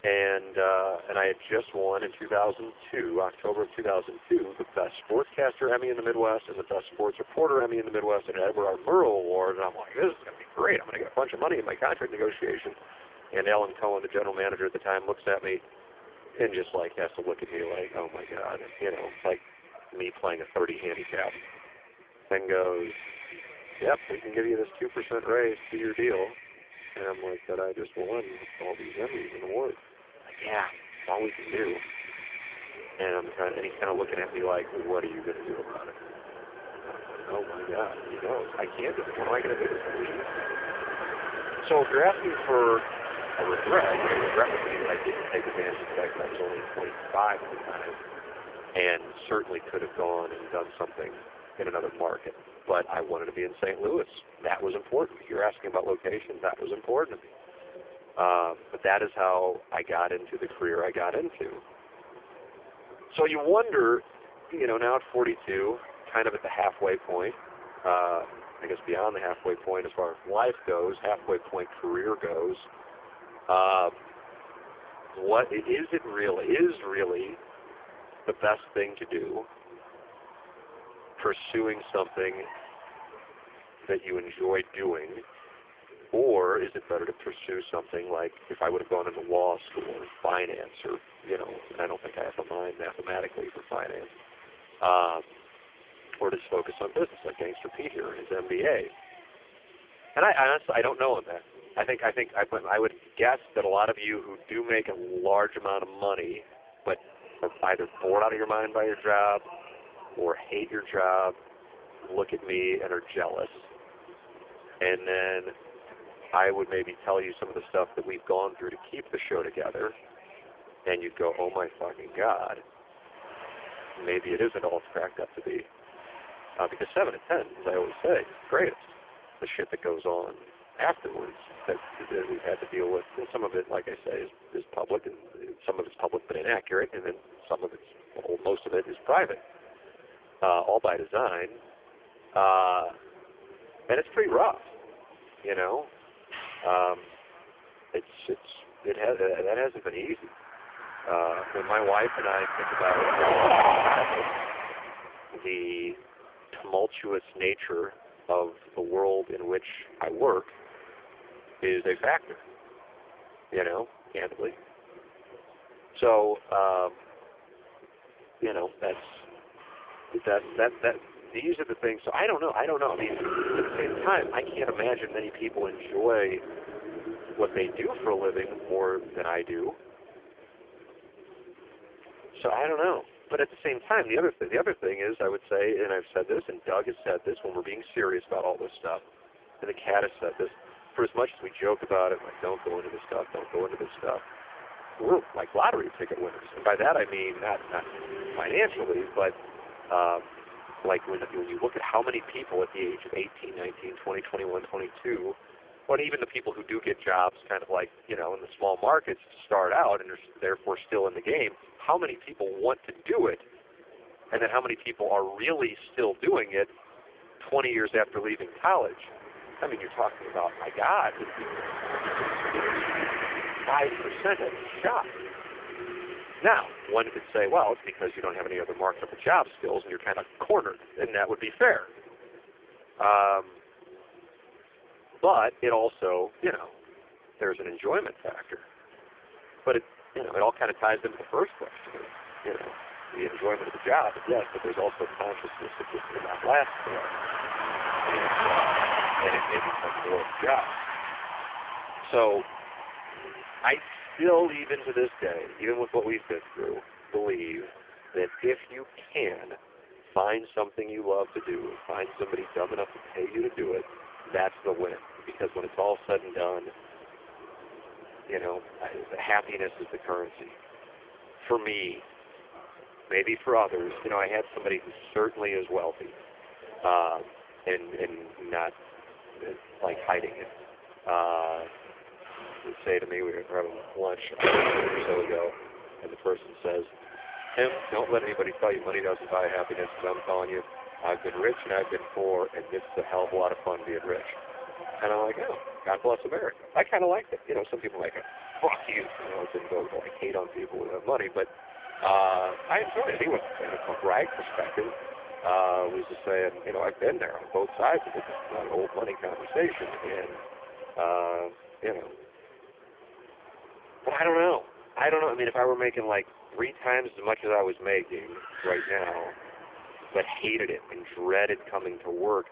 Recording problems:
phone-call audio; poor line
traffic noise; loud; throughout; 7 dB below the speech
murmuring crowd; faint; throughout; 25 dB below the speech

